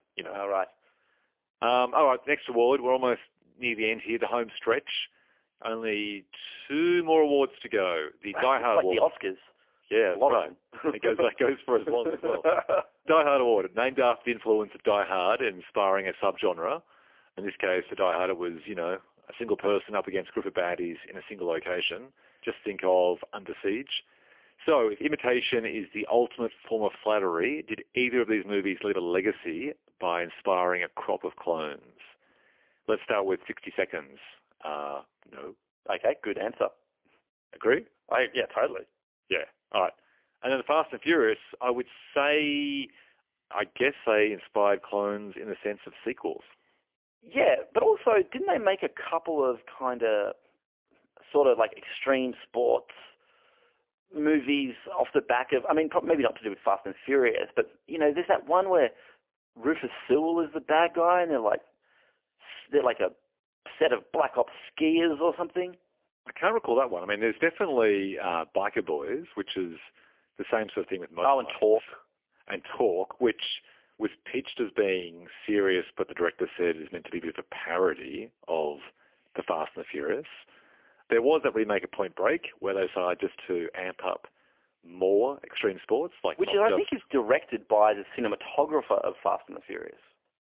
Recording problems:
phone-call audio; poor line; nothing above 3.5 kHz

